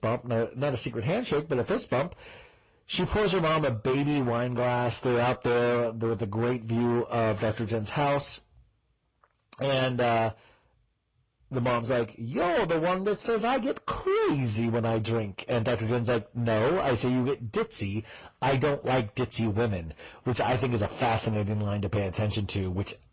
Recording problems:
distortion; heavy; 19% of the sound clipped
high frequencies cut off; severe; nothing above 4 kHz
garbled, watery; slightly

